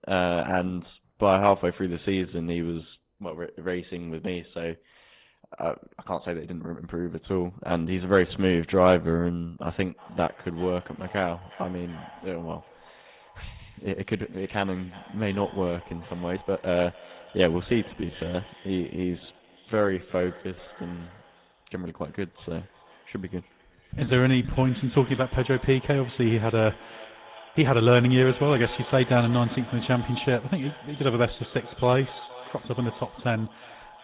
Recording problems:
high frequencies cut off; severe; nothing above 3.5 kHz
echo of what is said; noticeable; from 10 s on; 360 ms later, 15 dB below the speech
garbled, watery; slightly
uneven, jittery; strongly; from 3 to 32 s

